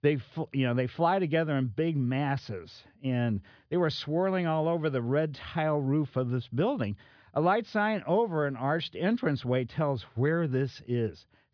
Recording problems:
high frequencies cut off; noticeable; nothing above 5.5 kHz

